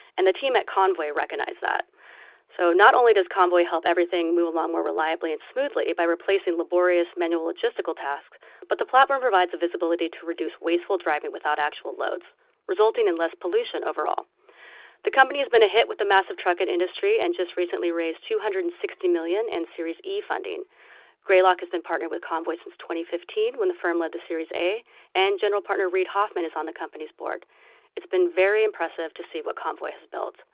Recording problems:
phone-call audio

